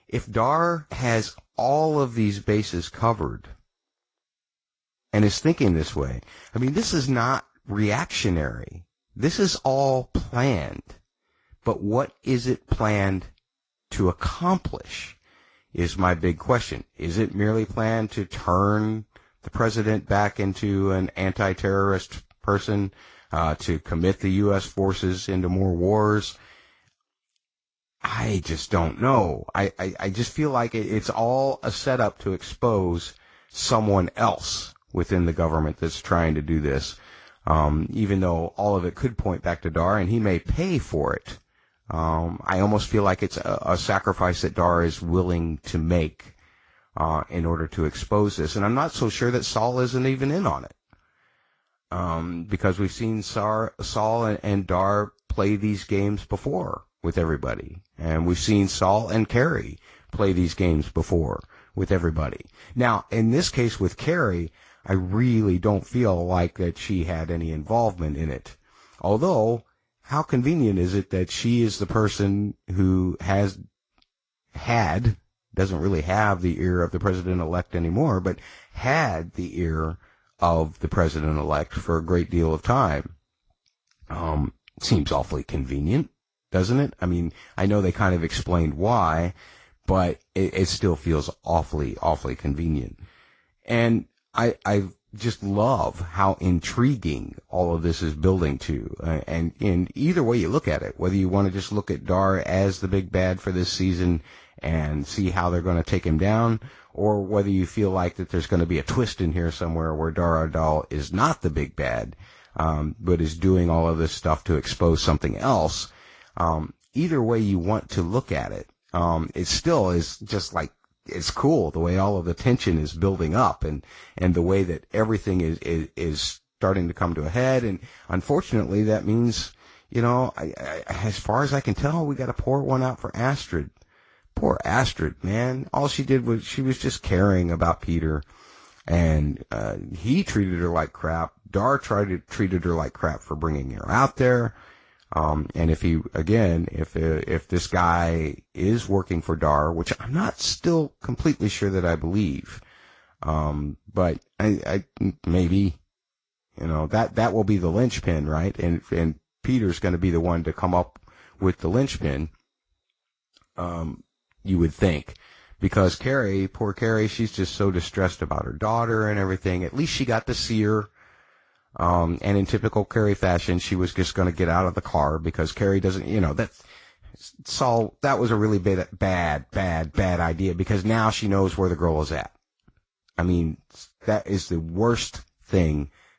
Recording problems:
high frequencies cut off; noticeable; nothing above 7.5 kHz
garbled, watery; slightly

